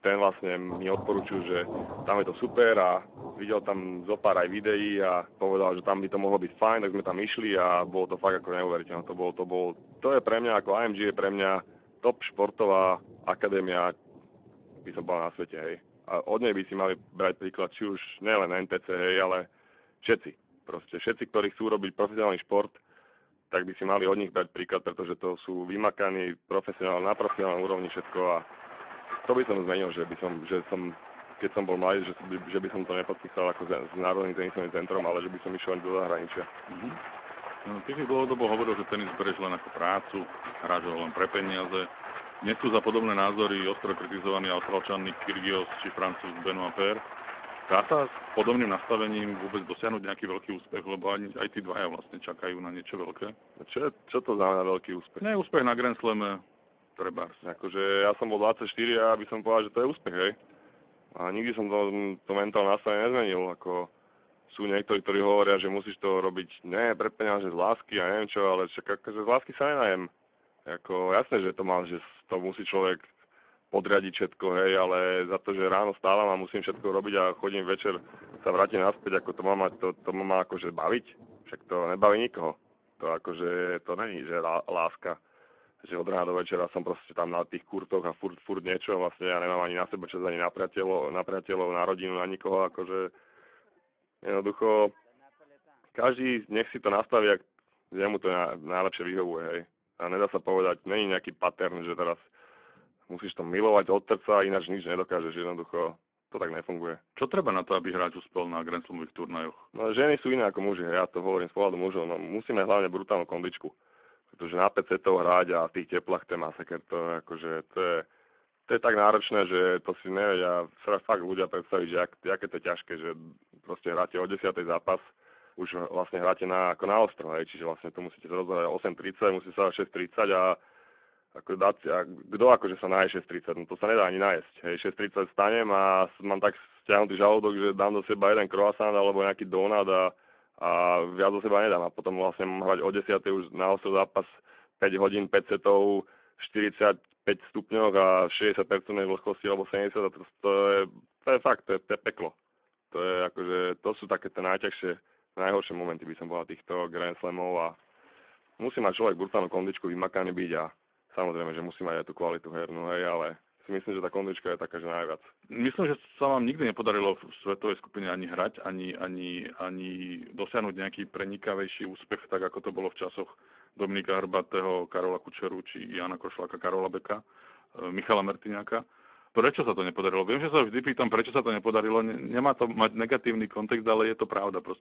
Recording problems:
phone-call audio
rain or running water; noticeable; throughout; 15 dB below the speech

